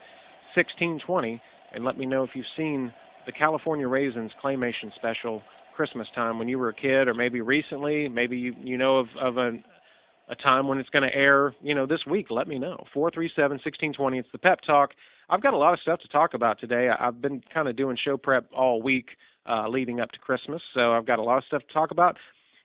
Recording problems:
phone-call audio
household noises; faint; throughout; 30 dB below the speech

